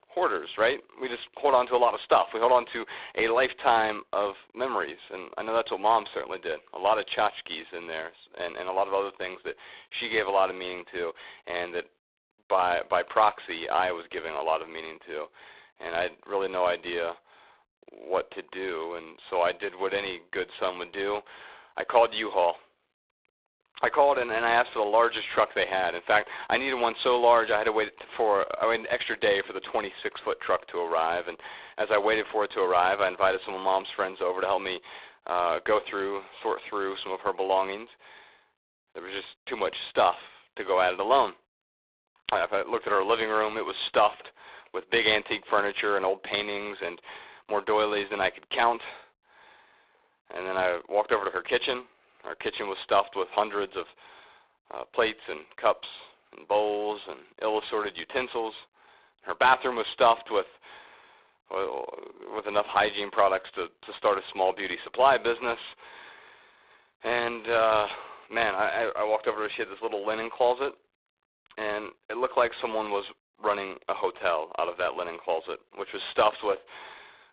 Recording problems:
phone-call audio; poor line; nothing above 3.5 kHz
thin; very; fading below 450 Hz

